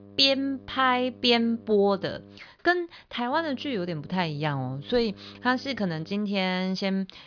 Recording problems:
high frequencies cut off; noticeable; nothing above 5.5 kHz
electrical hum; faint; until 2.5 s and from 3.5 to 6 s; 50 Hz, 25 dB below the speech

